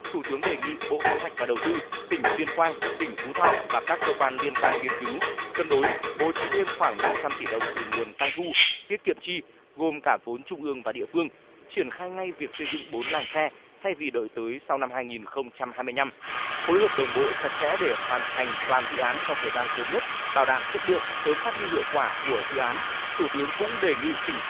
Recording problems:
phone-call audio; nothing above 3.5 kHz
household noises; loud; throughout; as loud as the speech

